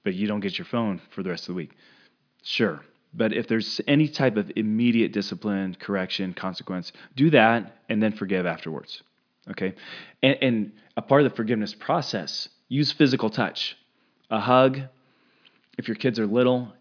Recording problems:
high frequencies cut off; noticeable; nothing above 5.5 kHz

